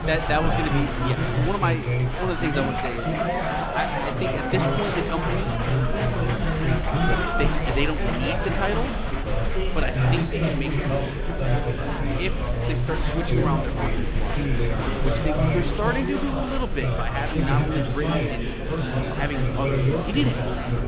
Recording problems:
high frequencies cut off; severe; nothing above 4 kHz
chatter from many people; very loud; throughout; 4 dB above the speech
low rumble; faint; throughout; 25 dB below the speech

